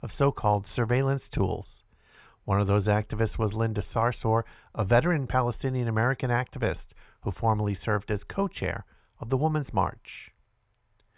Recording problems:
high frequencies cut off; severe; nothing above 4 kHz

